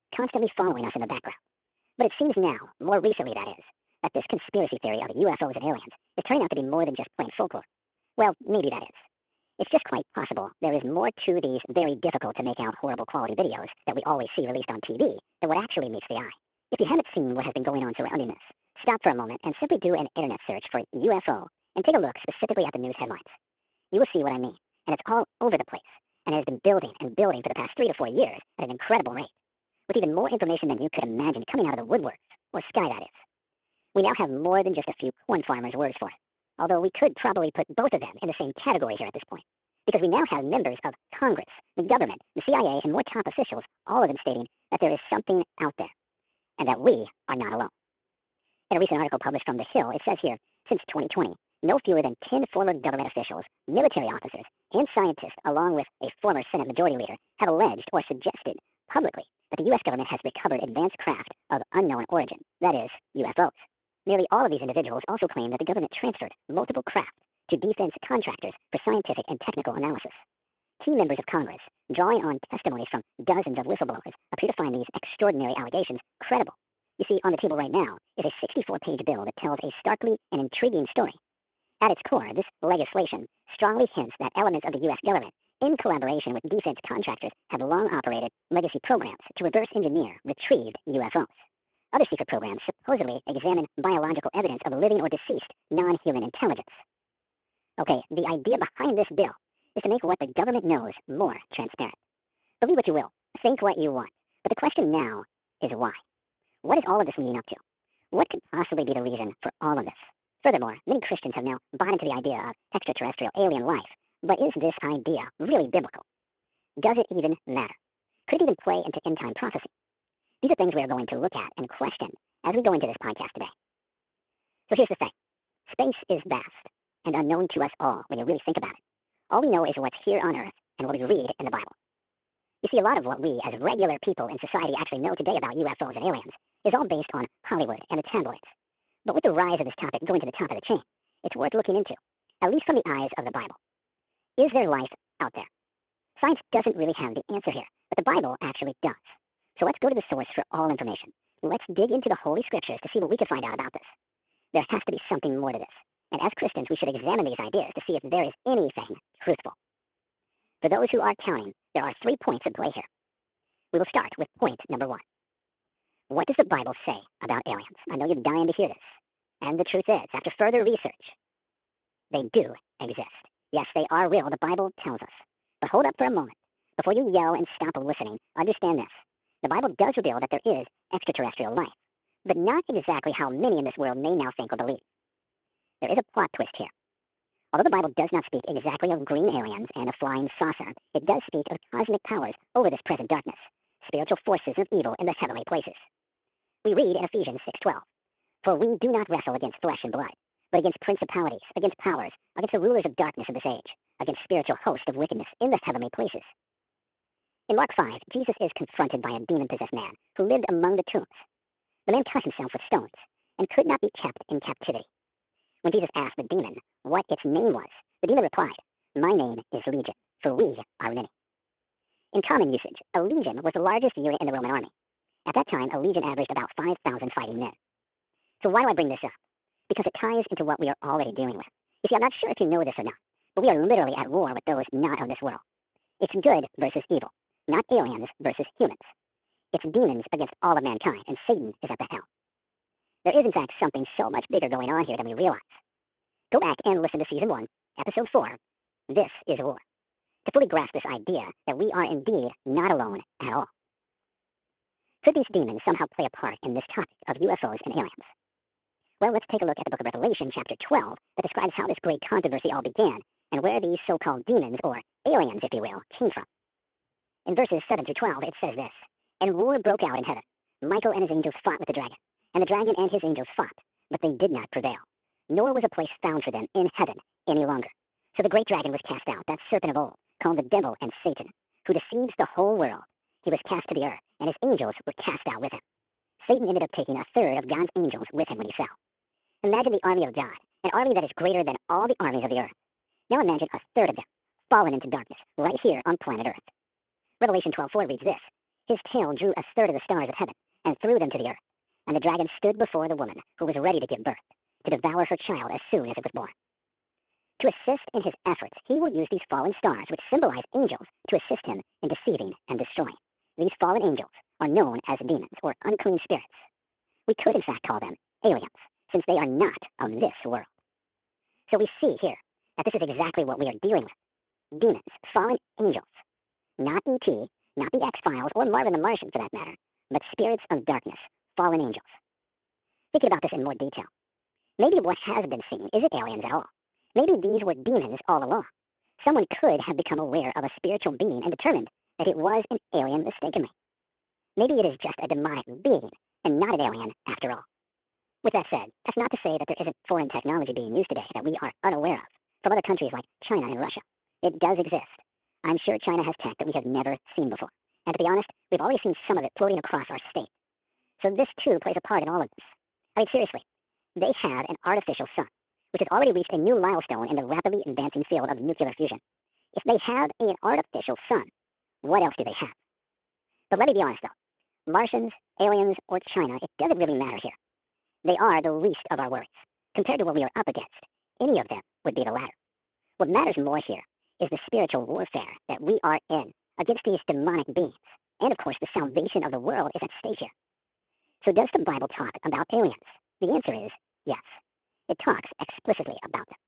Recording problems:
wrong speed and pitch; too fast and too high; 1.5 times normal speed
phone-call audio

